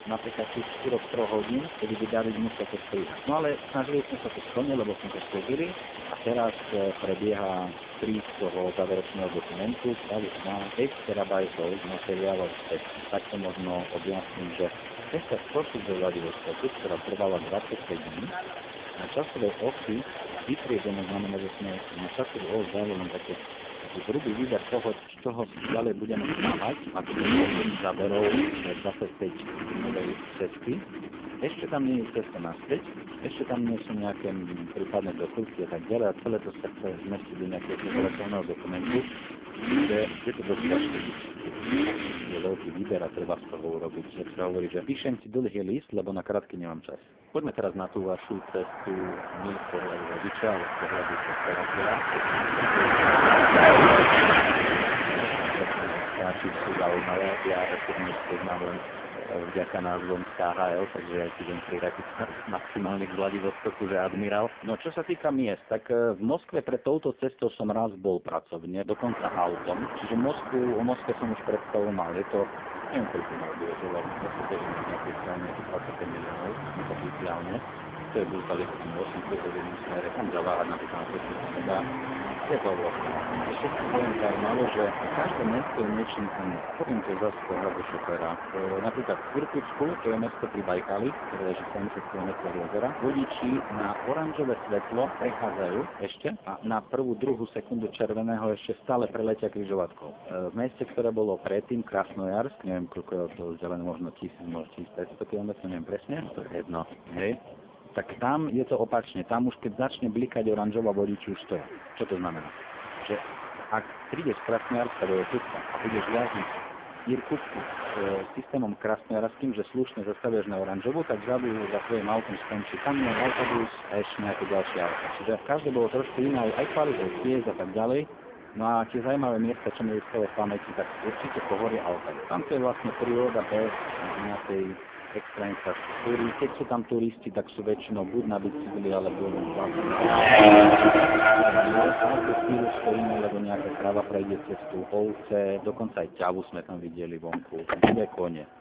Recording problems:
phone-call audio; poor line
traffic noise; very loud; throughout; 2 dB above the speech

